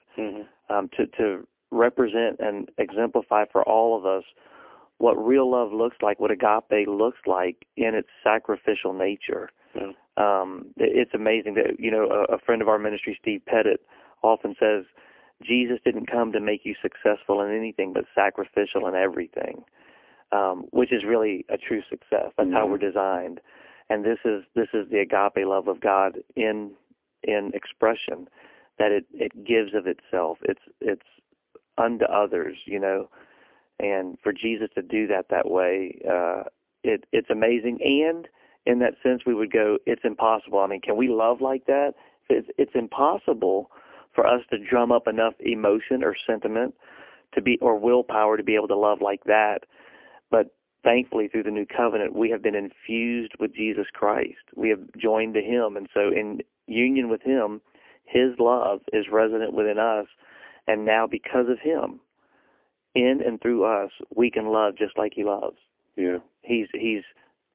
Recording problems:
phone-call audio; poor line; nothing above 3 kHz

